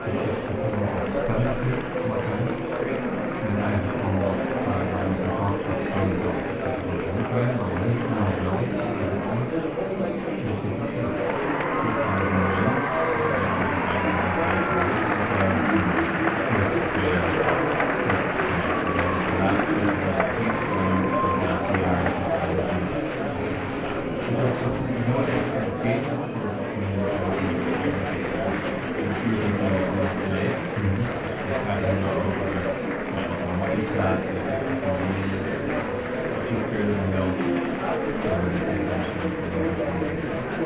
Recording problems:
high frequencies cut off; severe; nothing above 4 kHz
room echo; slight; dies away in 0.3 s
off-mic speech; somewhat distant
muffled; very slightly; fading above 2.5 kHz
murmuring crowd; very loud; throughout; 4 dB above the speech

